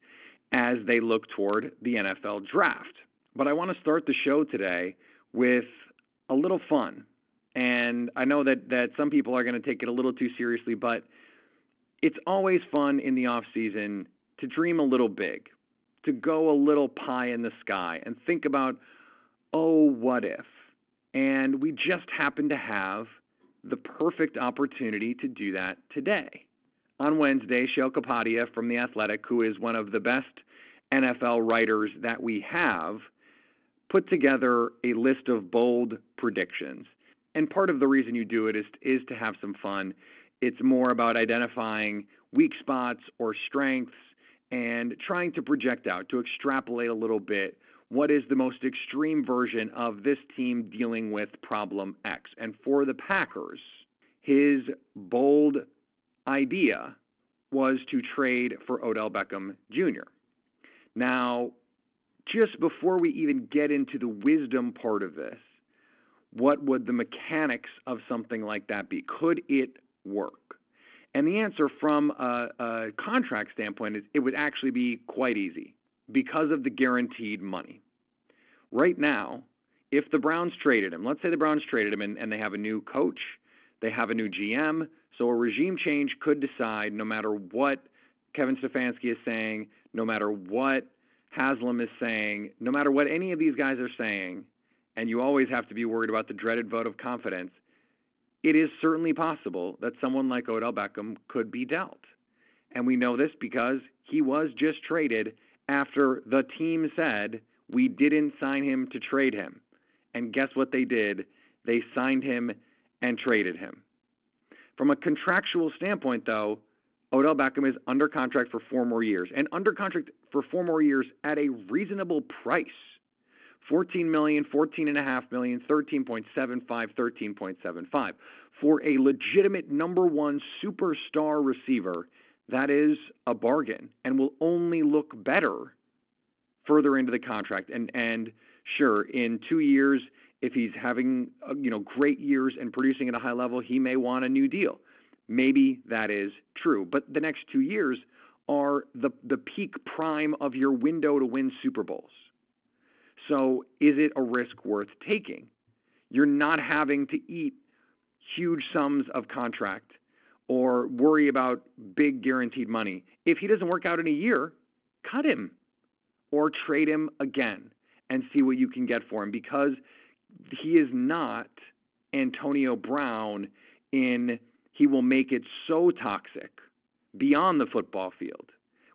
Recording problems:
phone-call audio

